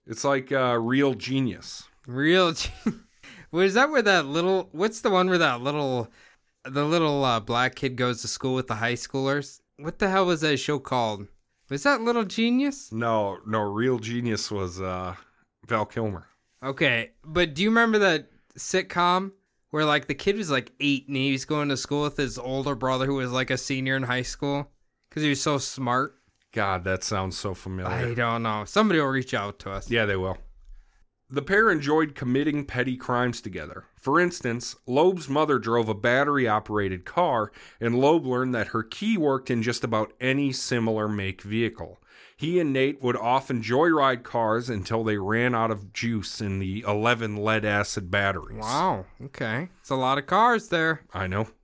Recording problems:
high frequencies cut off; noticeable; nothing above 8 kHz

